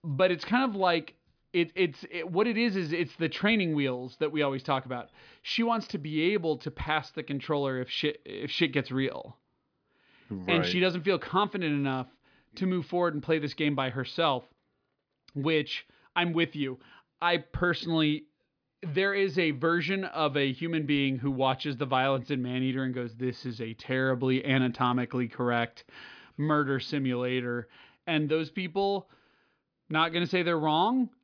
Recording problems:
high frequencies cut off; noticeable; nothing above 5.5 kHz

